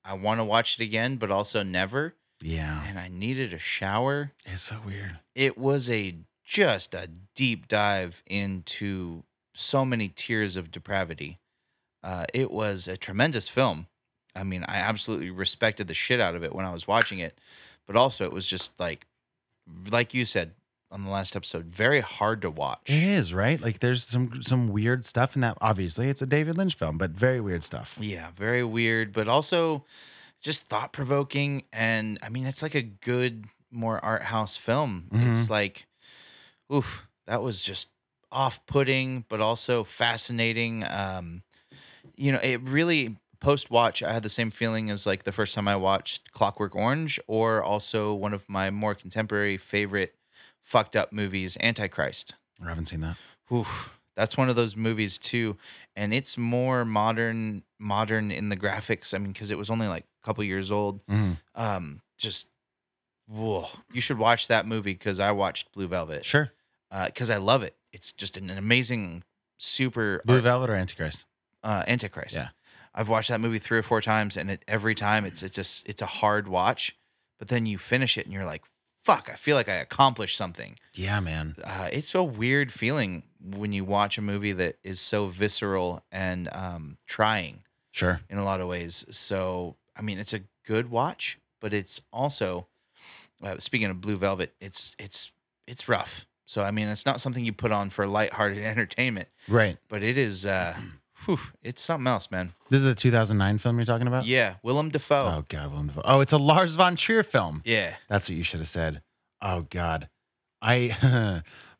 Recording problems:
high frequencies cut off; severe; nothing above 4 kHz

